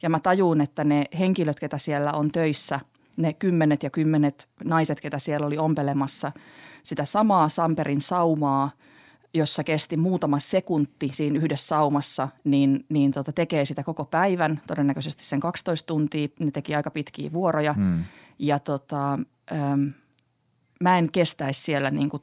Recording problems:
high frequencies cut off; severe; nothing above 4 kHz

